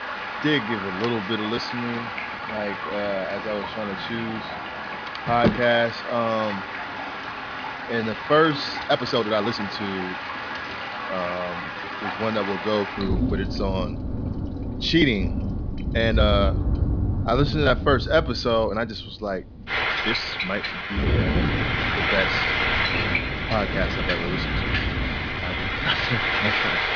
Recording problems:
high frequencies cut off; noticeable; nothing above 5.5 kHz
household noises; very loud; throughout; as loud as the speech
rain or running water; loud; throughout; 4 dB below the speech
uneven, jittery; strongly; from 2.5 to 26 s

